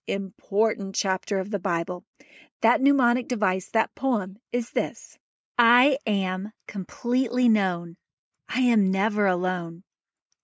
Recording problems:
high frequencies cut off; noticeable; nothing above 8 kHz

